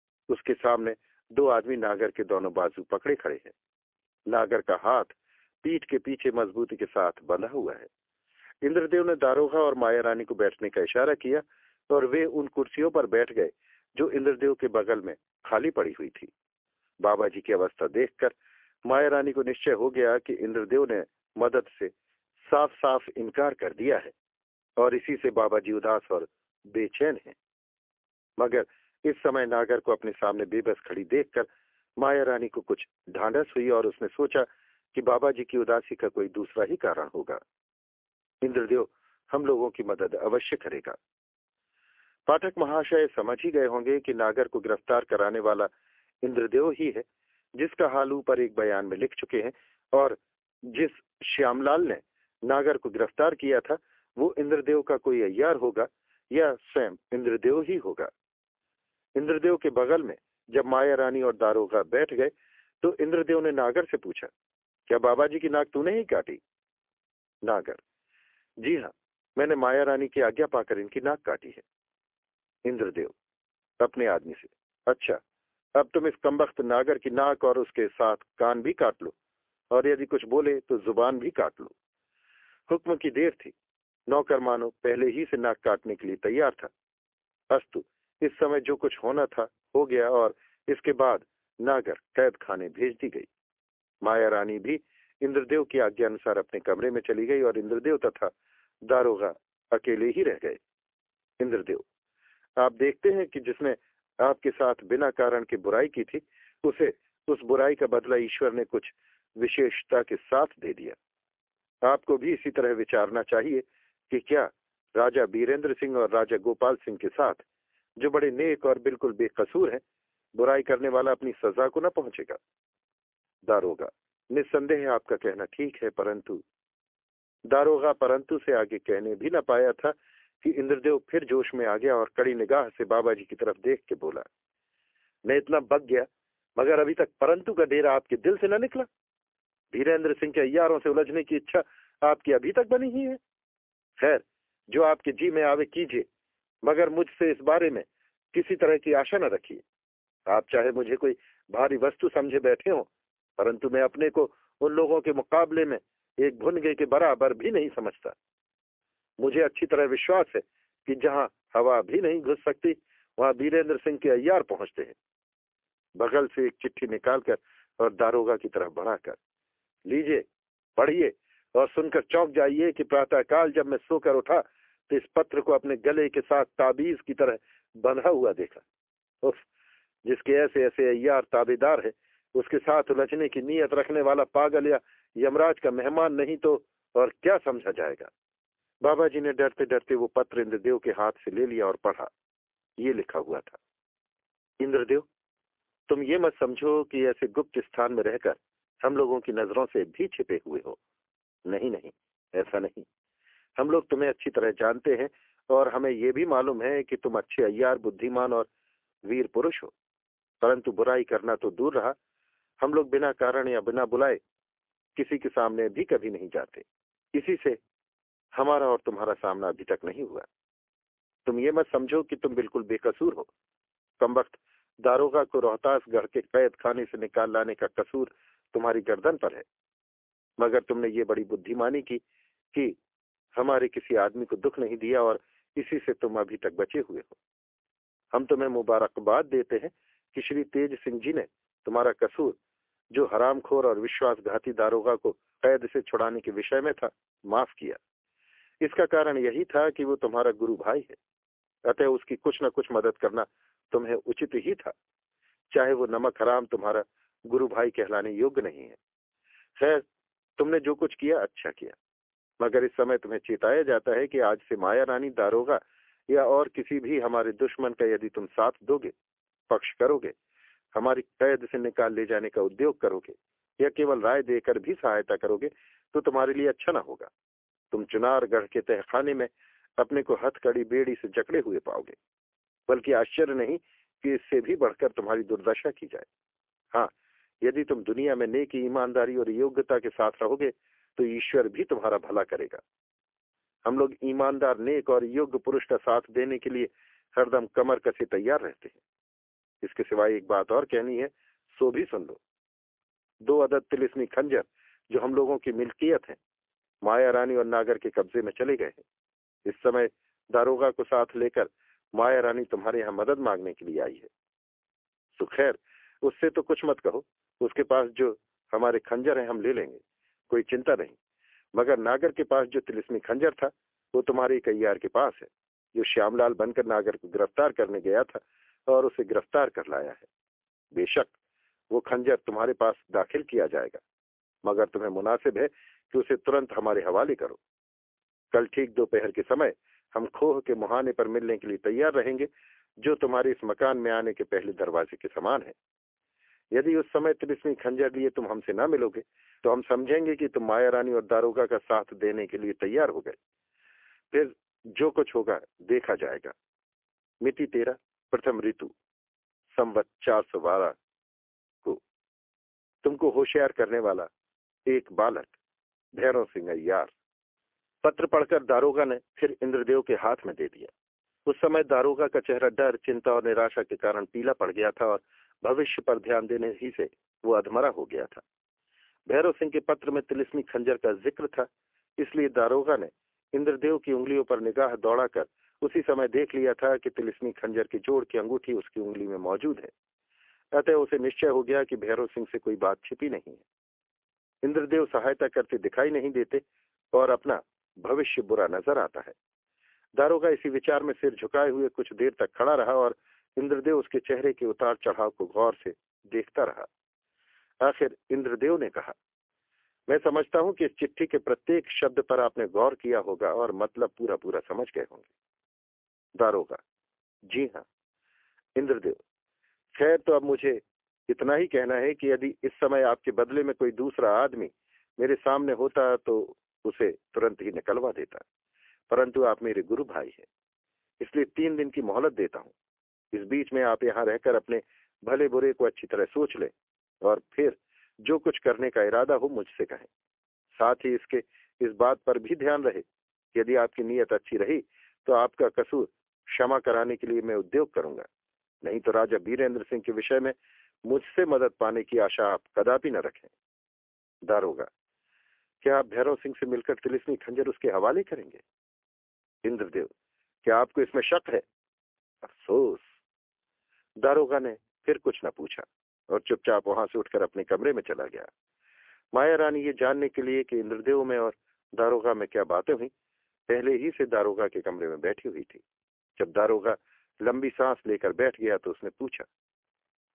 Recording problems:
phone-call audio; poor line; nothing above 3 kHz

